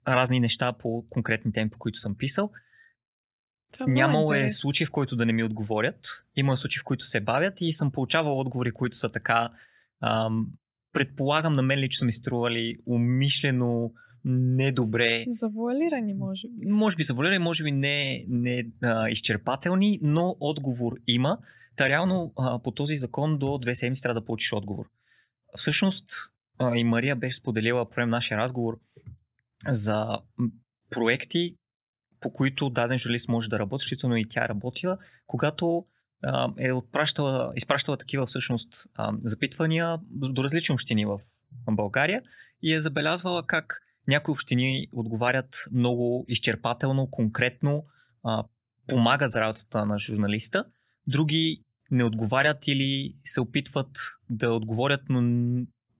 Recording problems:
high frequencies cut off; severe; nothing above 4 kHz

